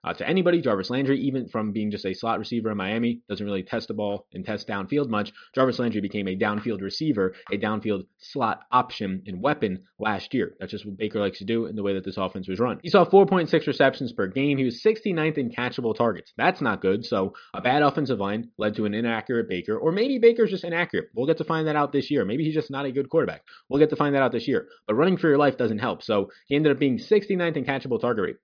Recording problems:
high frequencies cut off; noticeable; nothing above 5.5 kHz

